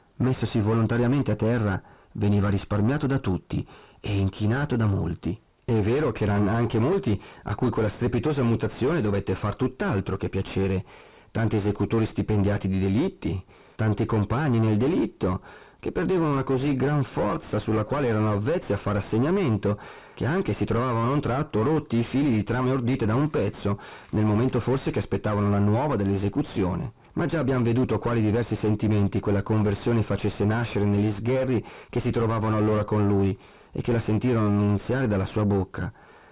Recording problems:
distortion; heavy; 4 dB below the speech
high frequencies cut off; severe; nothing above 4 kHz

